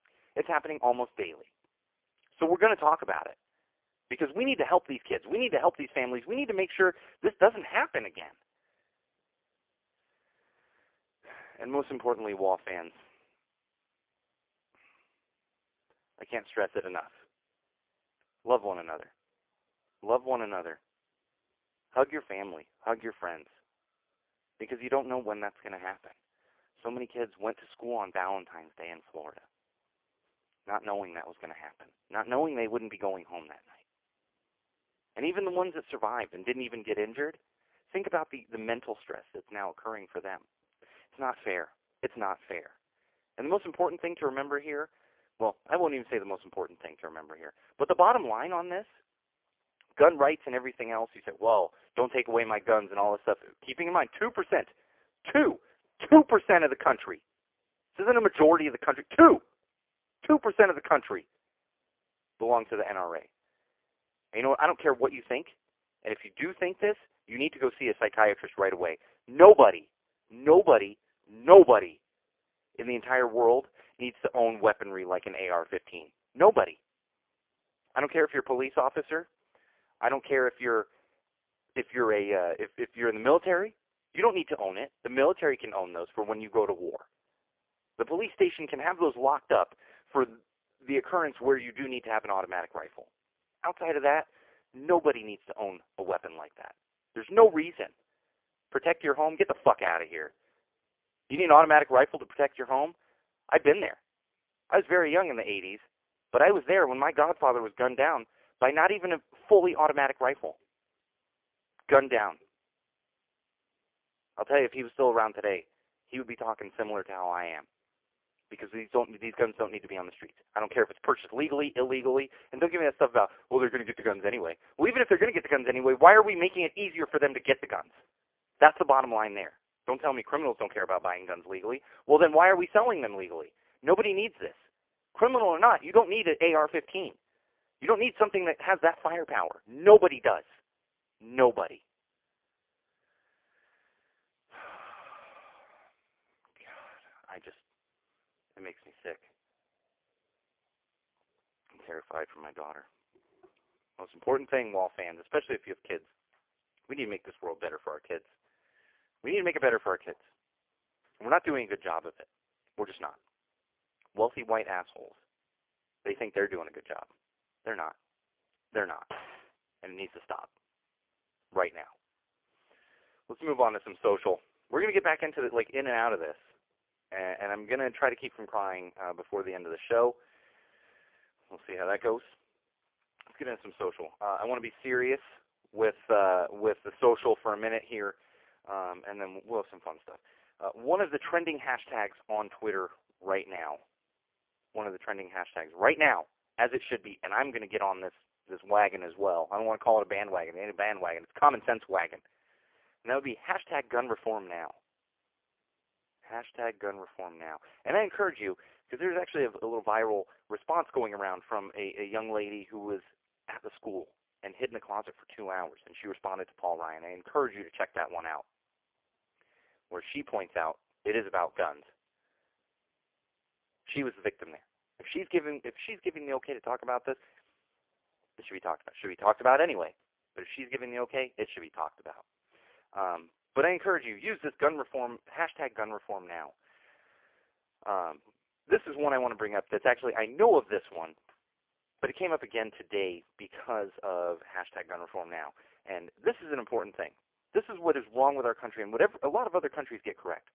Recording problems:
phone-call audio; poor line
clattering dishes; faint; at 2:49; peak 15 dB below the speech

